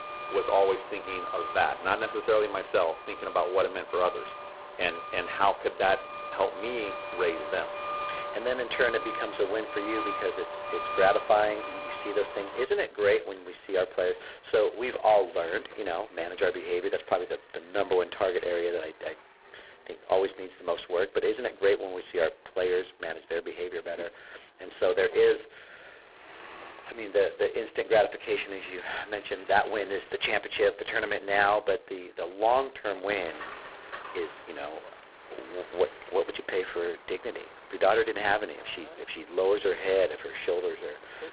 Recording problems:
phone-call audio; poor line; nothing above 4 kHz
traffic noise; noticeable; throughout; 10 dB below the speech

